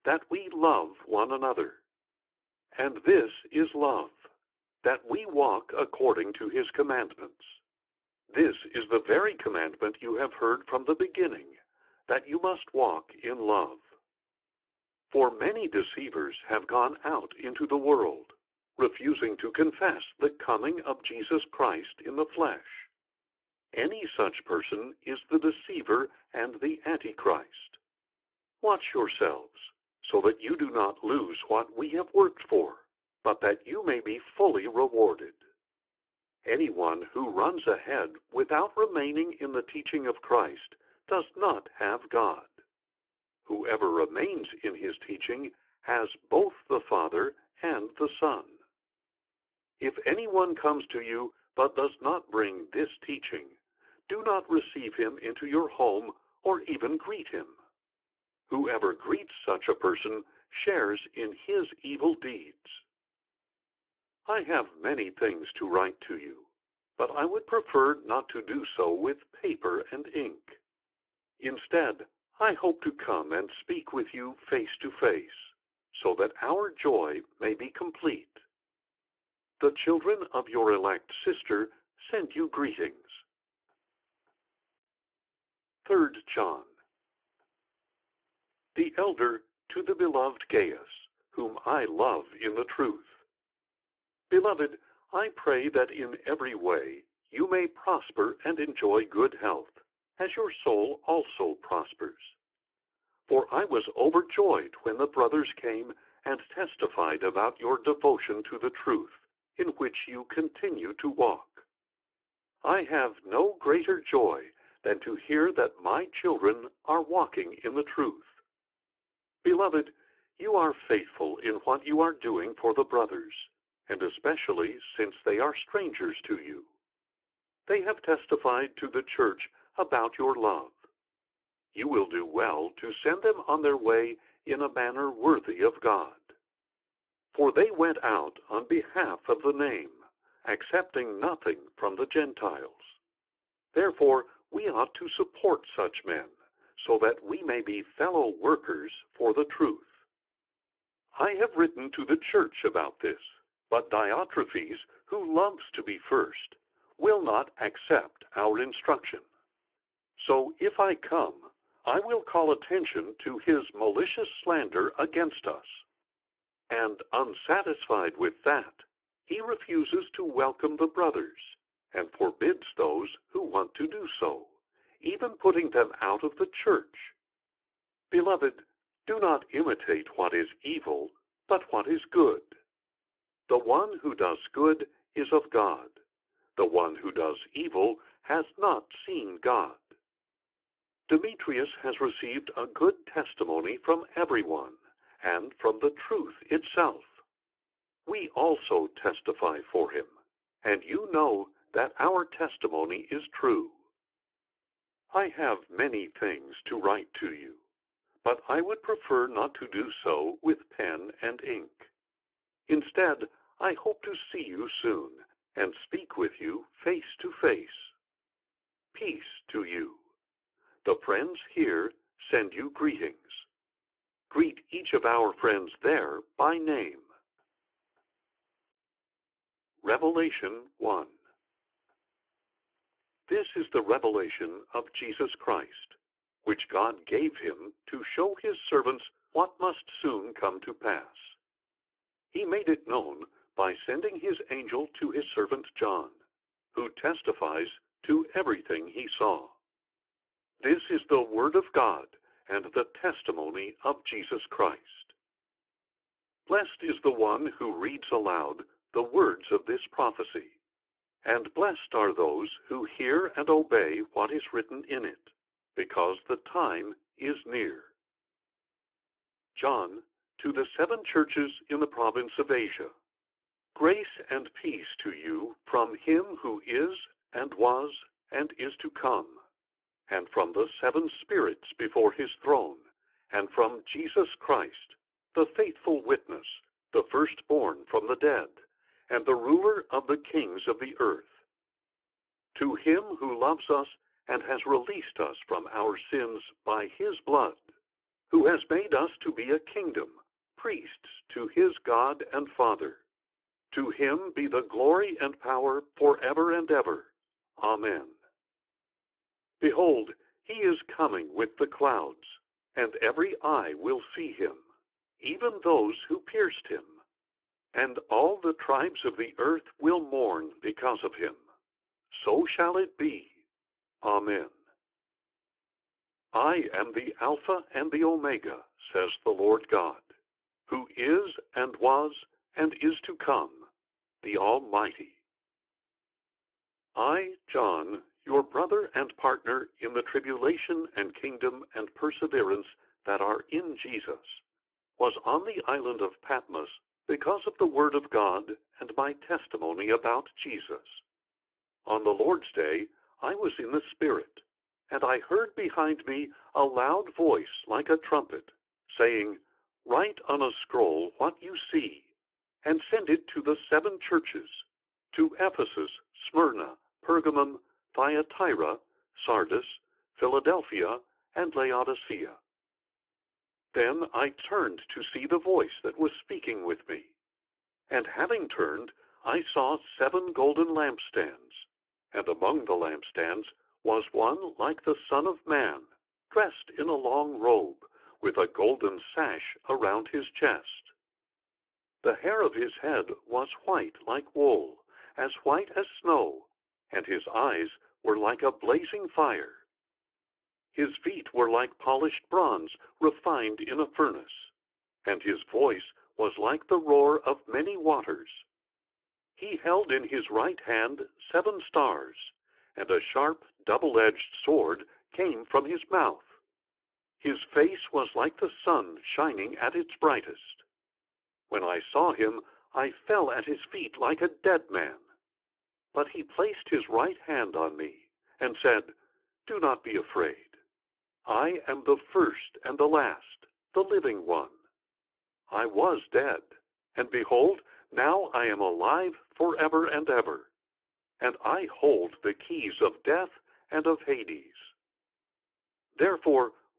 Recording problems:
phone-call audio

